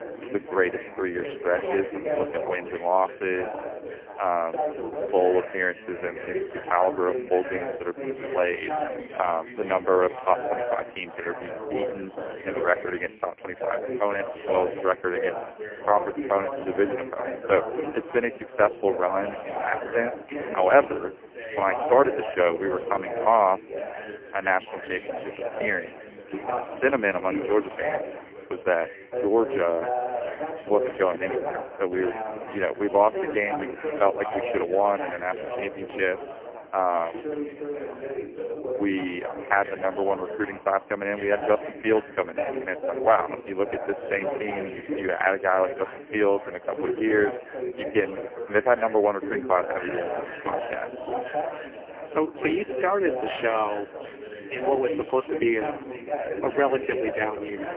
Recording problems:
phone-call audio; poor line; nothing above 3 kHz
background chatter; loud; throughout; 3 voices, 7 dB below the speech

